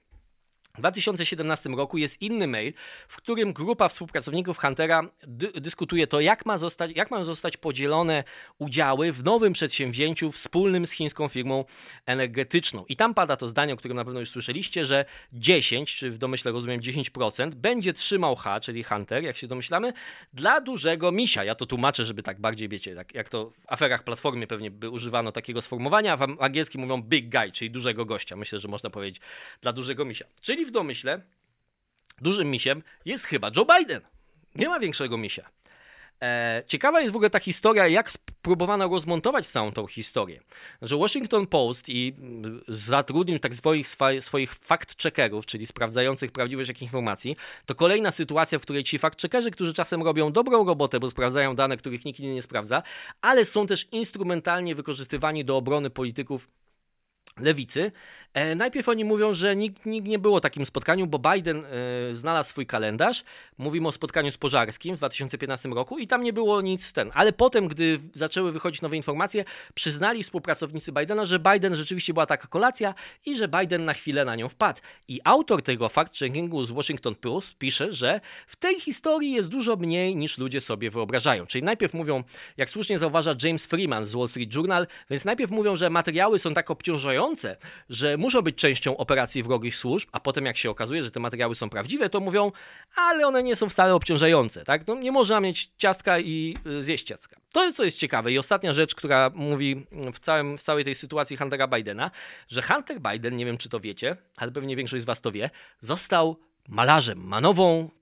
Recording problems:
high frequencies cut off; severe; nothing above 4 kHz

